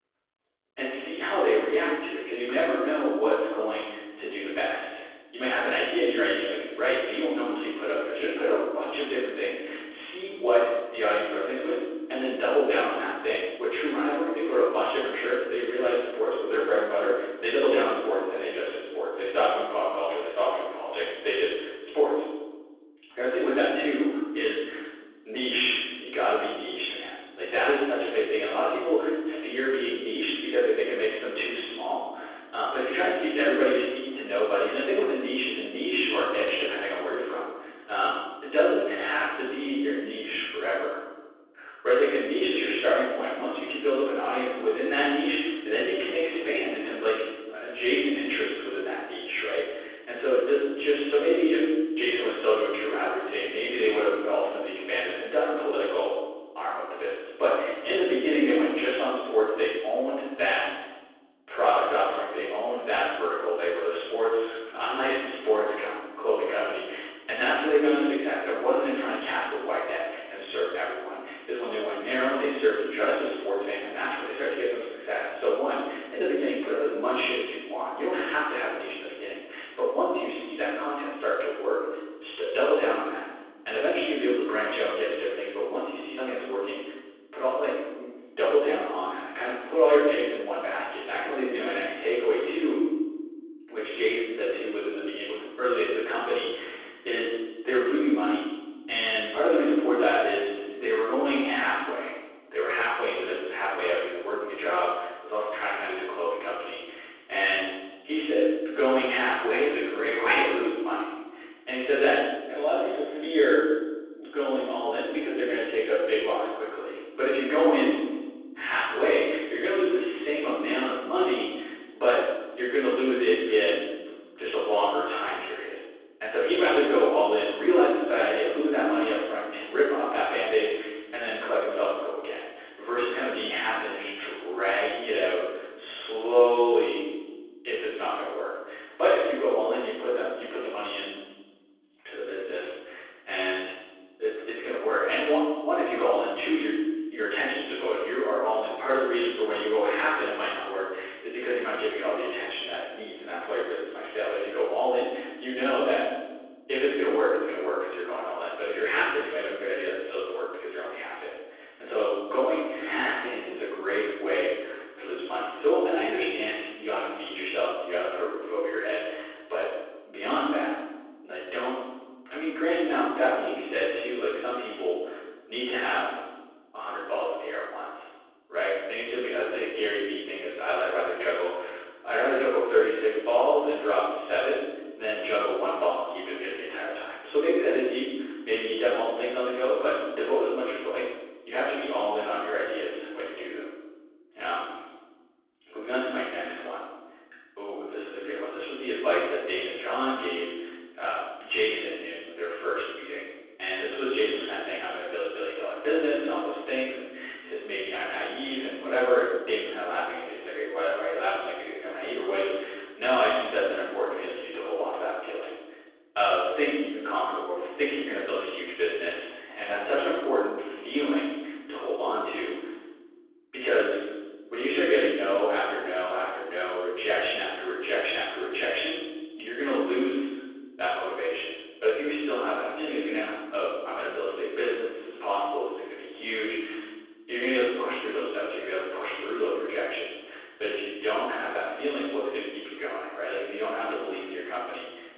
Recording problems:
room echo; strong; dies away in 1.2 s
off-mic speech; far
phone-call audio; nothing above 3.5 kHz
muffled; very slightly; fading above 2.5 kHz

